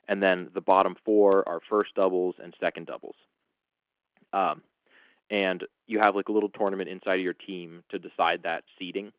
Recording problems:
phone-call audio

